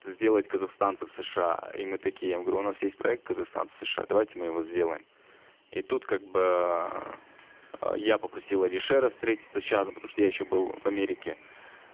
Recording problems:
phone-call audio; poor line; nothing above 3.5 kHz
traffic noise; faint; throughout; 25 dB below the speech

